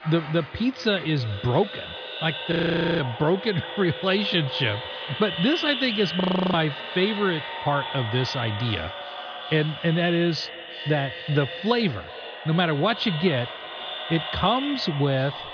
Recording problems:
echo of what is said; strong; throughout; 380 ms later, 8 dB below the speech
high frequencies cut off; noticeable; nothing above 5.5 kHz
household noises; faint; throughout; 25 dB below the speech
audio freezing; at 2.5 s and at 6 s

